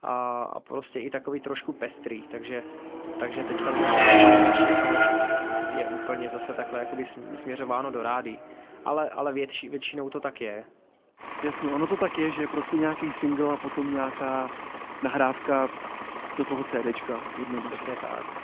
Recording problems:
phone-call audio; nothing above 3.5 kHz
traffic noise; very loud; throughout; 5 dB above the speech

